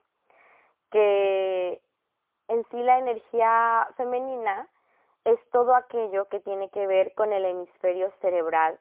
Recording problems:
phone-call audio; poor line; nothing above 3 kHz

